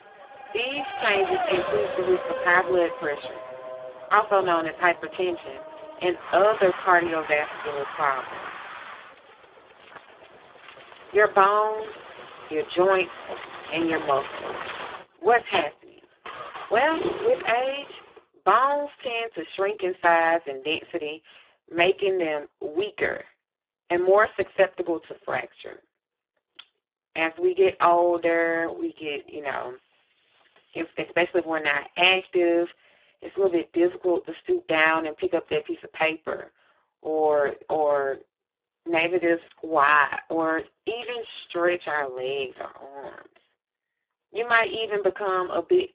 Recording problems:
phone-call audio; poor line
traffic noise; noticeable; until 18 s; 10 dB below the speech

